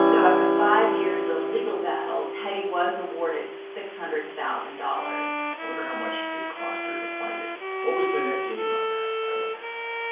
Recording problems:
off-mic speech; far
room echo; noticeable; dies away in 0.5 s
phone-call audio; nothing above 3 kHz
background music; very loud; throughout; 1 dB above the speech
hiss; noticeable; throughout; 15 dB below the speech

